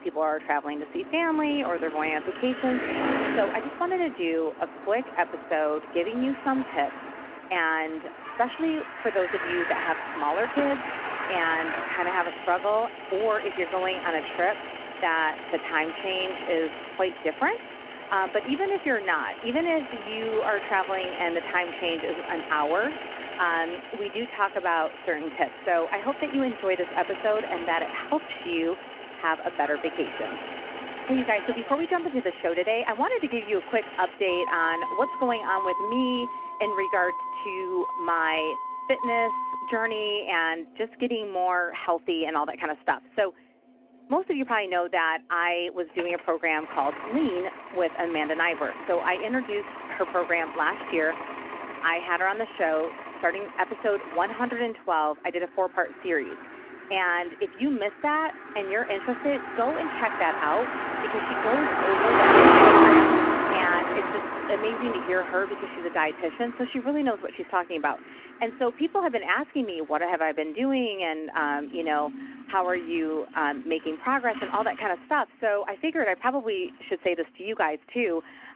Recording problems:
phone-call audio
traffic noise; loud; throughout; 1 dB below the speech

